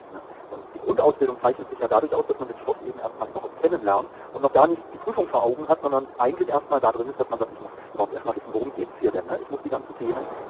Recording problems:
phone-call audio; poor line; nothing above 3.5 kHz
wrong speed, natural pitch; too fast; 1.5 times normal speed
muffled; very slightly; fading above 2.5 kHz
wind noise on the microphone; occasional gusts; 15 dB below the speech

